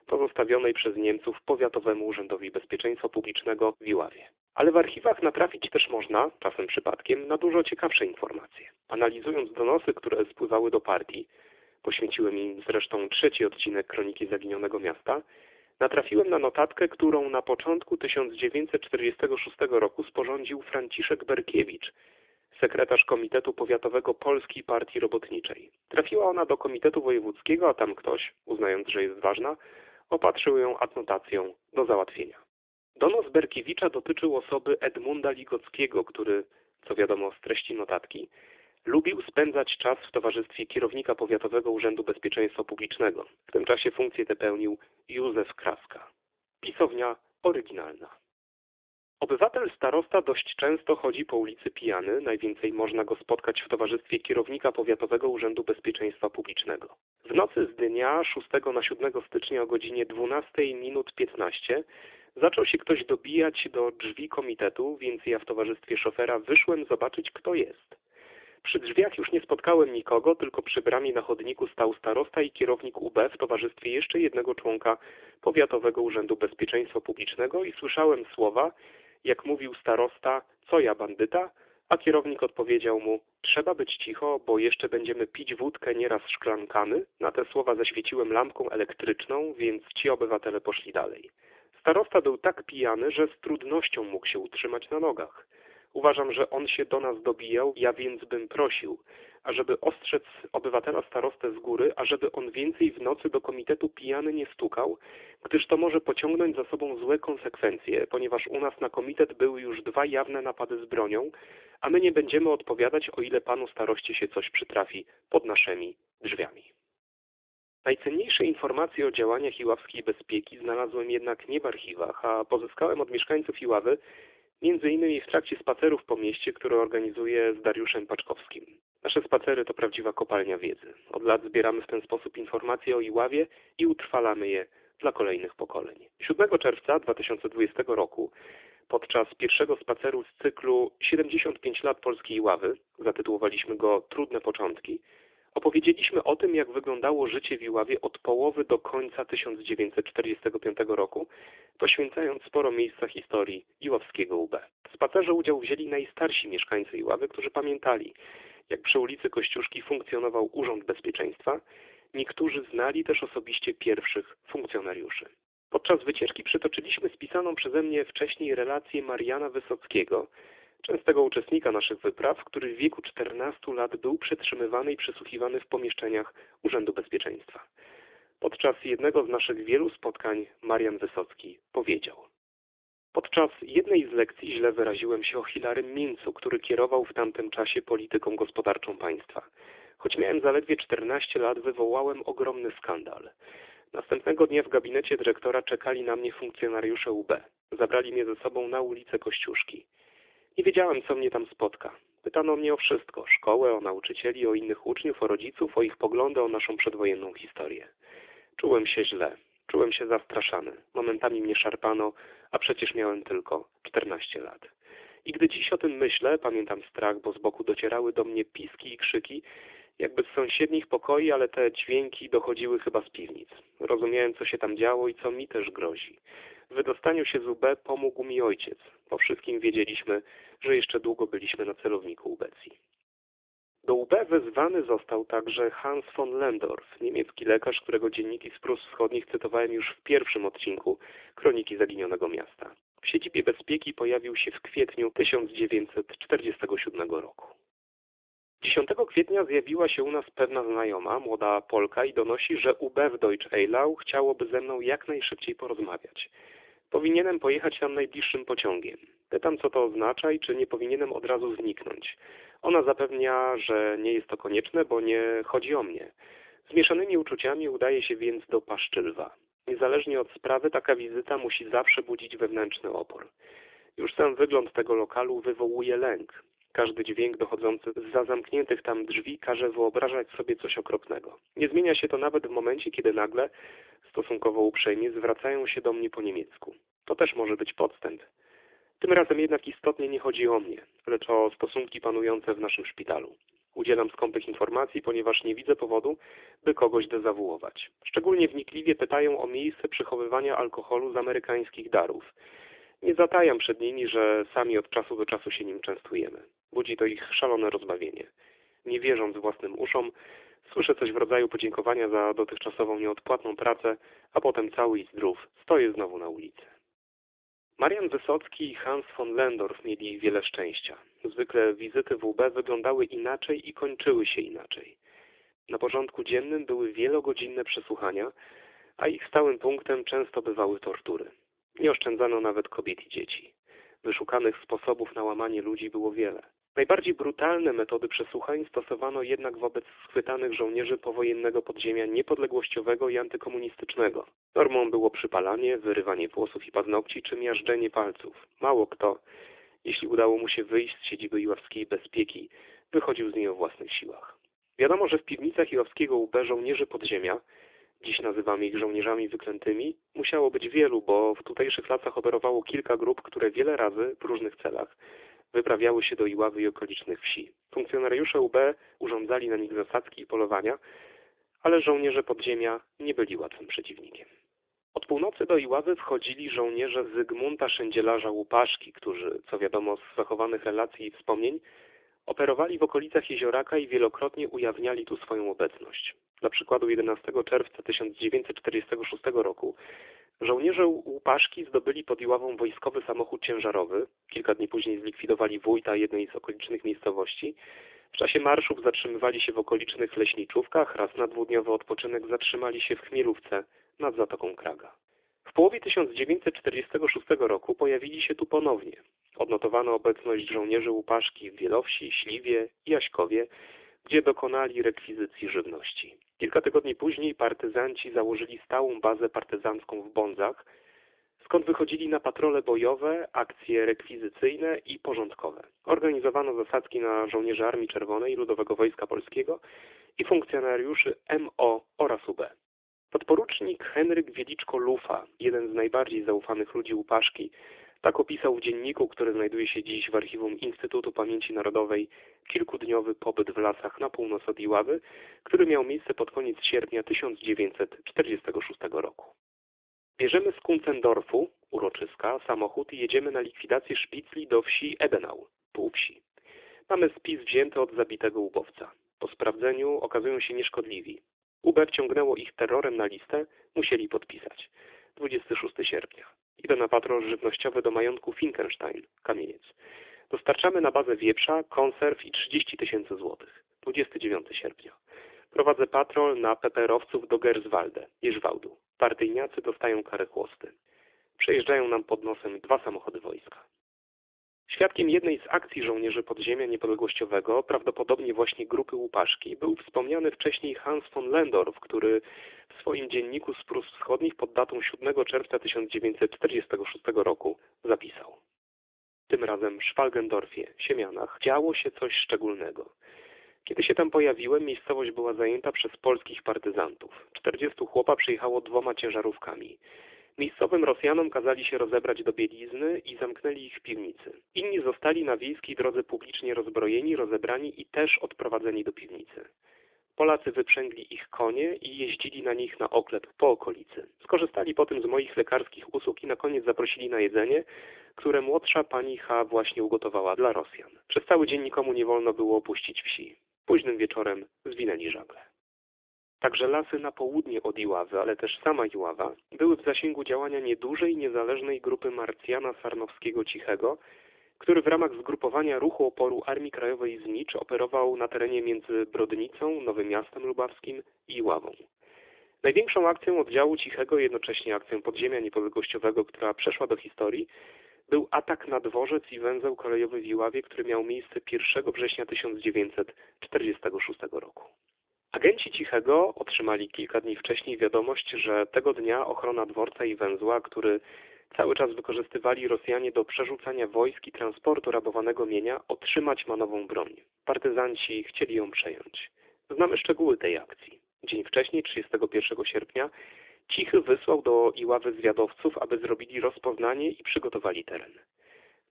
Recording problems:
phone-call audio; nothing above 3.5 kHz

